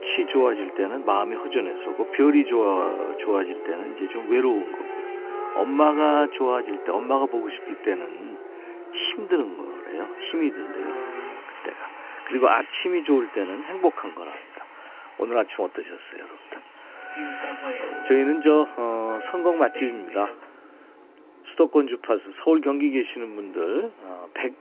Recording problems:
phone-call audio; nothing above 3 kHz
traffic noise; noticeable; throughout; 10 dB below the speech

